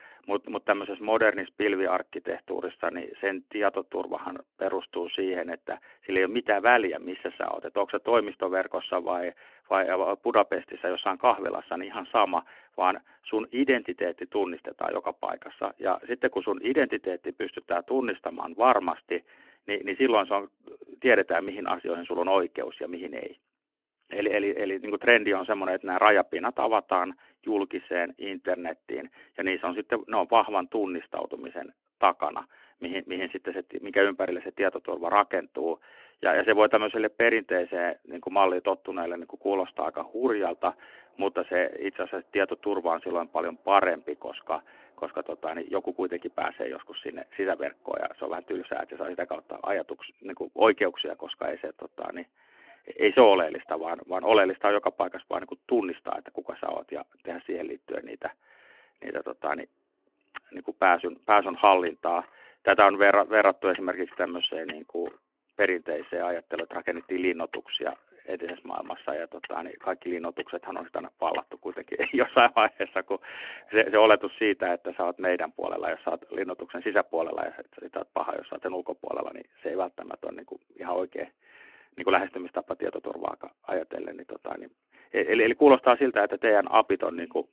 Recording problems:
phone-call audio
traffic noise; faint; from 39 s on; 20 dB below the speech

